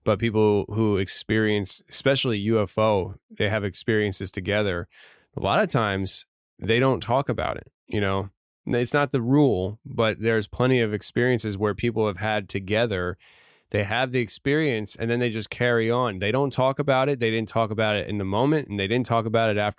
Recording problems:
high frequencies cut off; severe; nothing above 4 kHz

